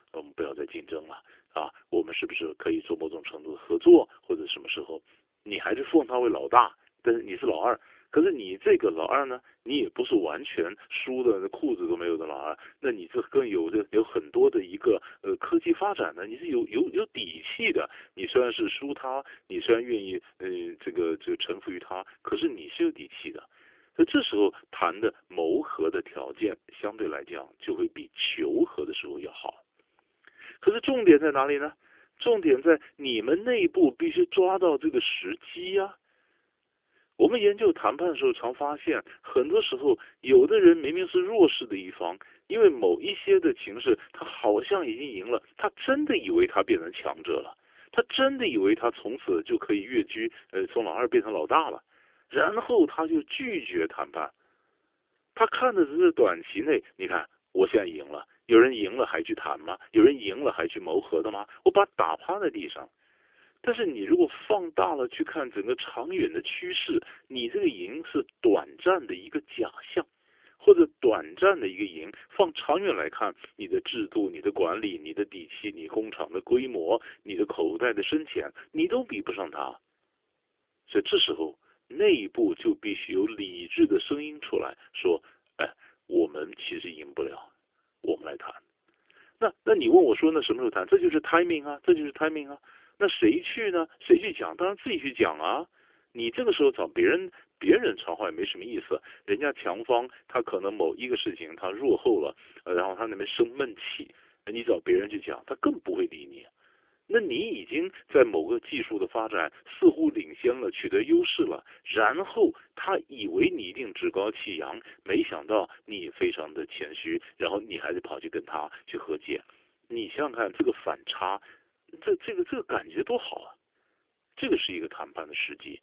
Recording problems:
phone-call audio; nothing above 3.5 kHz

